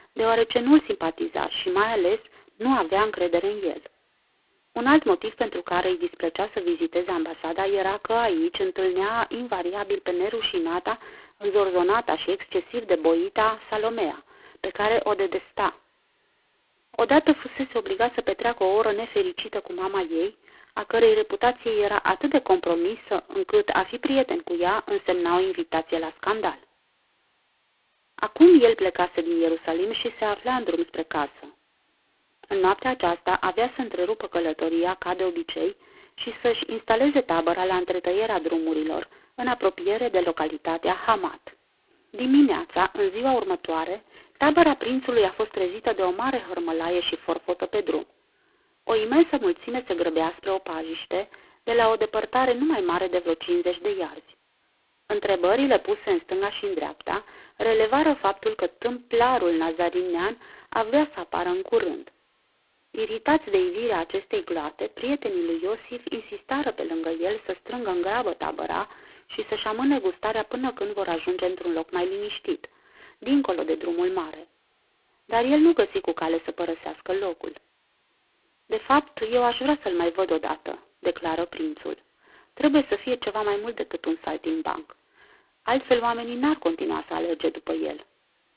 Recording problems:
phone-call audio; poor line; nothing above 4 kHz

